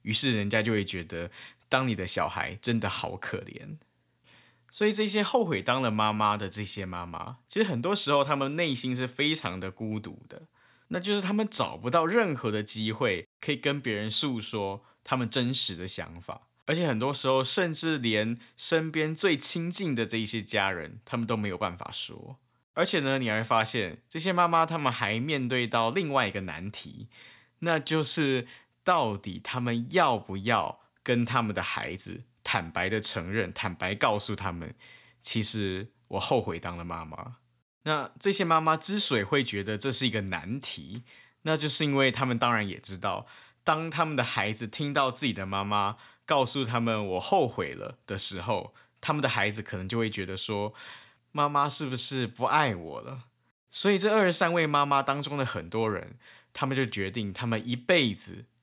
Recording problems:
high frequencies cut off; severe; nothing above 4 kHz

